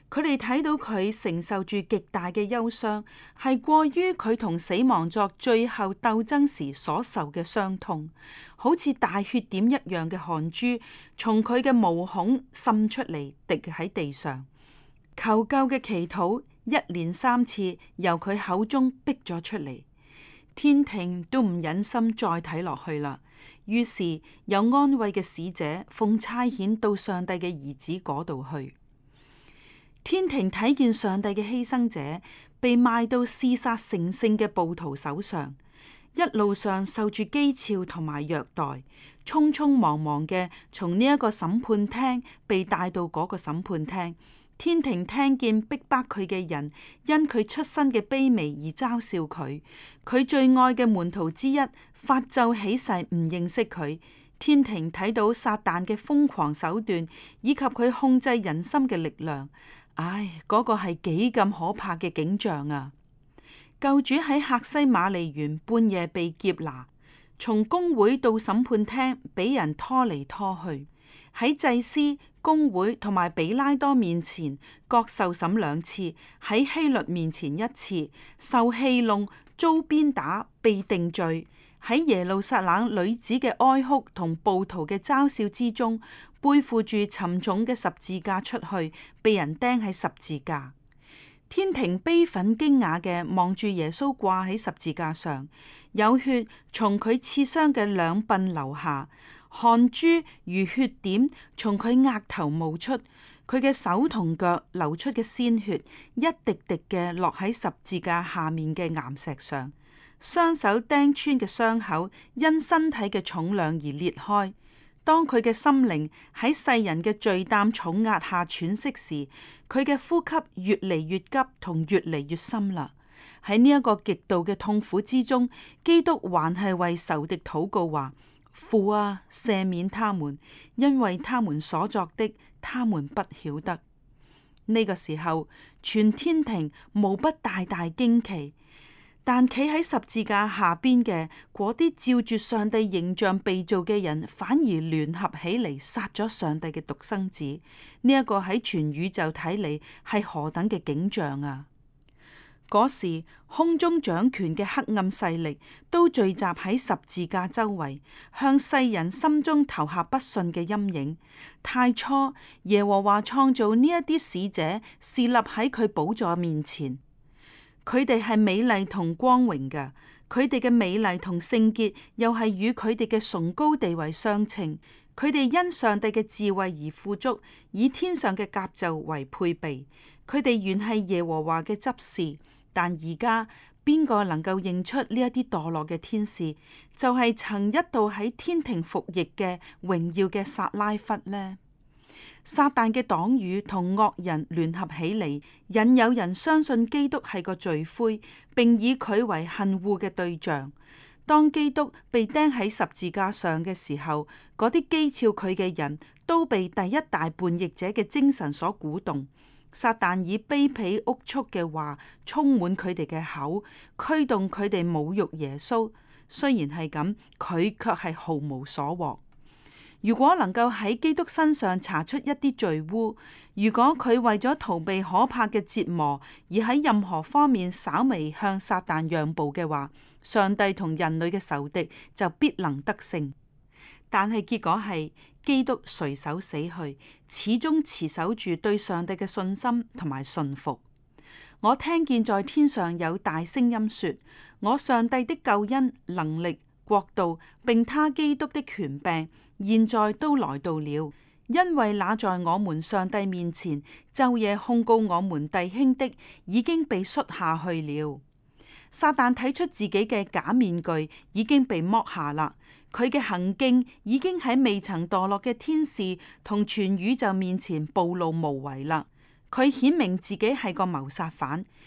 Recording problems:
high frequencies cut off; severe; nothing above 4 kHz

